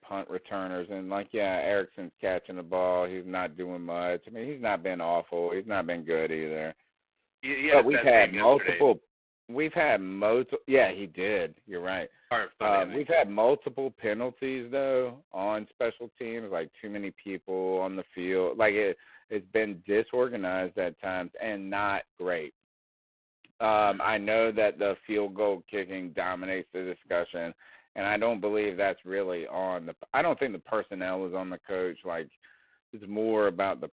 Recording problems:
phone-call audio; poor line; nothing above 4 kHz

